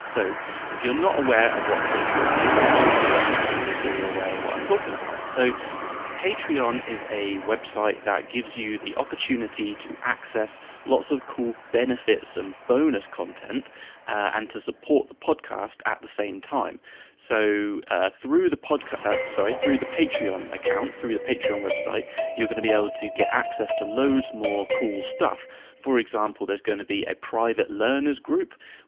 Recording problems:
phone-call audio; poor line; nothing above 3 kHz
traffic noise; very loud; throughout; 1 dB above the speech
alarm; noticeable; from 5 to 6 s; peak 9 dB below the speech
doorbell; noticeable; from 19 to 25 s; peak level with the speech

